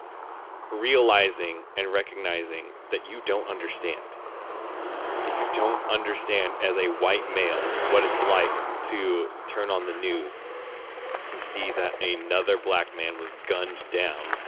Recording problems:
phone-call audio
traffic noise; loud; throughout; 7 dB below the speech

